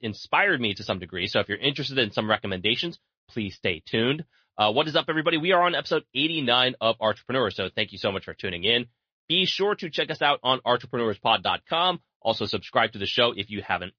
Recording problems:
high frequencies cut off; noticeable; nothing above 5.5 kHz
garbled, watery; slightly

